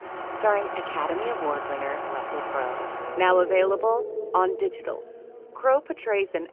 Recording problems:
phone-call audio; nothing above 3 kHz
traffic noise; loud; throughout; 7 dB below the speech

